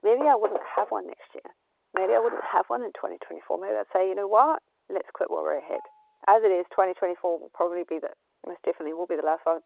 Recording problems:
muffled; very; fading above 2 kHz
phone-call audio
door banging; noticeable; at the start; peak 5 dB below the speech
clattering dishes; noticeable; at 2 s; peak 8 dB below the speech
clattering dishes; faint; at 5.5 s; peak 20 dB below the speech

